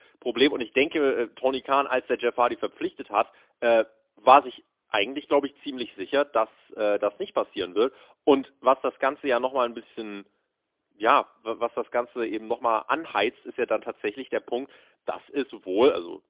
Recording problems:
phone-call audio; poor line; nothing above 3.5 kHz

